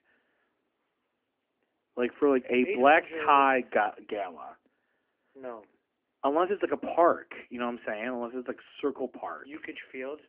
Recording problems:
phone-call audio; nothing above 3 kHz

